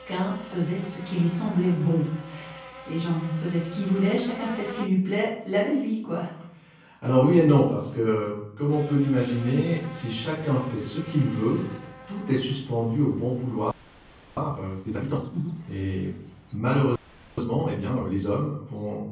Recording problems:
off-mic speech; far
high frequencies cut off; severe; nothing above 4 kHz
room echo; noticeable; dies away in 0.6 s
electrical hum; noticeable; until 5 s and from 8.5 to 17 s; 60 Hz, 10 dB below the speech
audio freezing; at 14 s for 0.5 s and at 17 s

